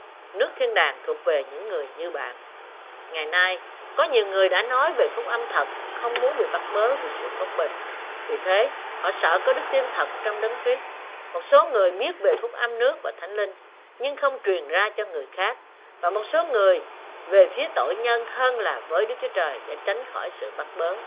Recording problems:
phone-call audio; nothing above 3.5 kHz
traffic noise; noticeable; throughout; 10 dB below the speech
alarm; noticeable; from 6 to 12 s; peak 9 dB below the speech

